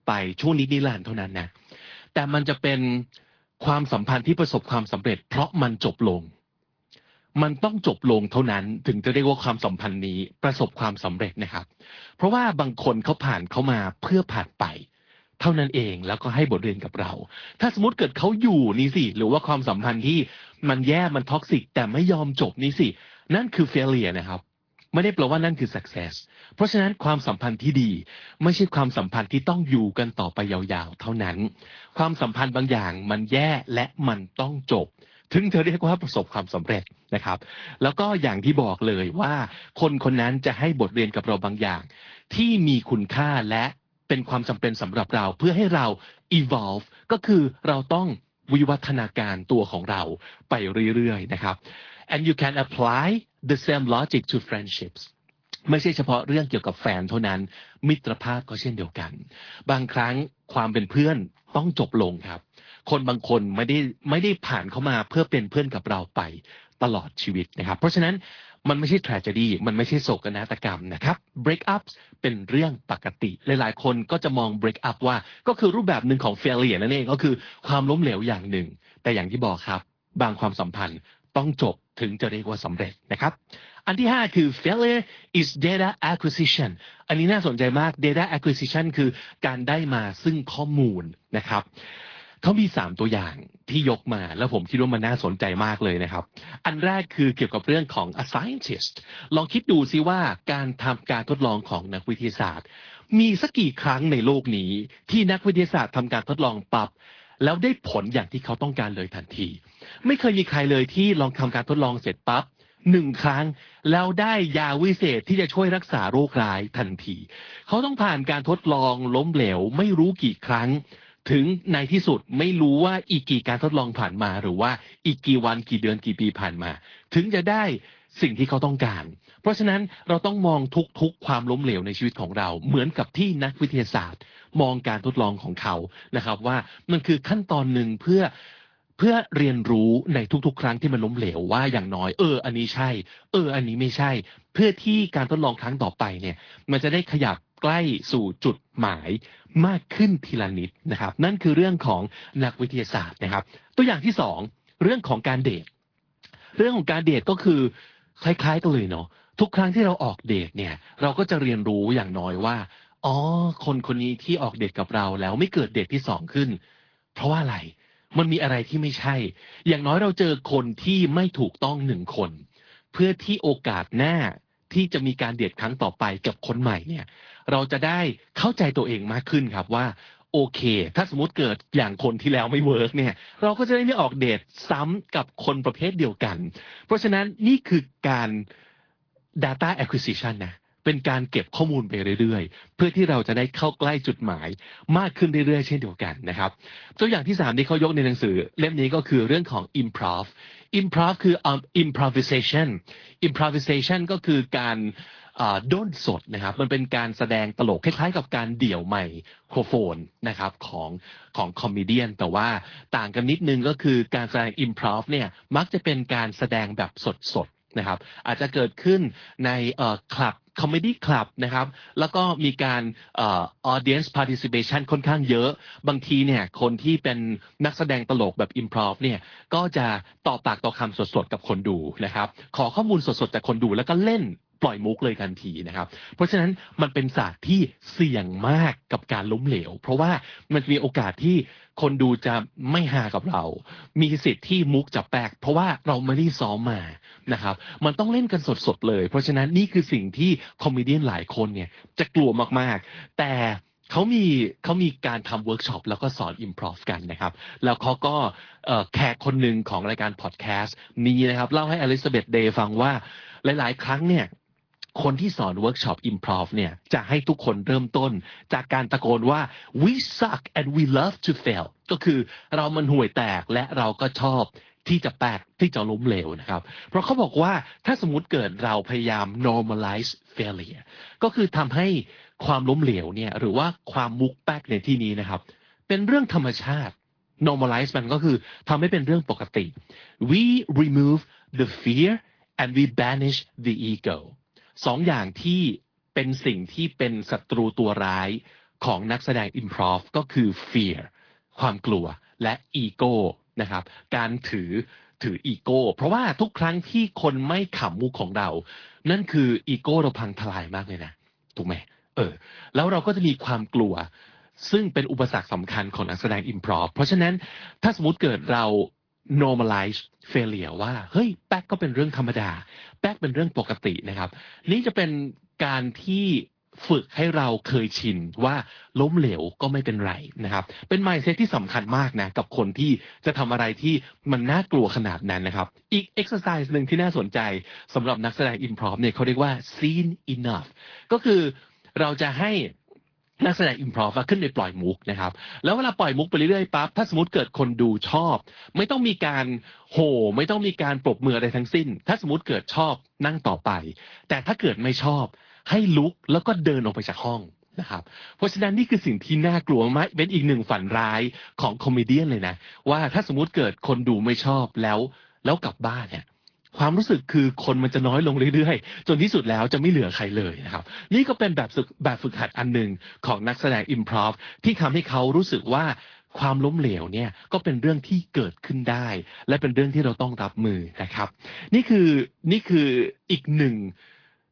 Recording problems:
high frequencies cut off; noticeable; nothing above 5.5 kHz
garbled, watery; slightly

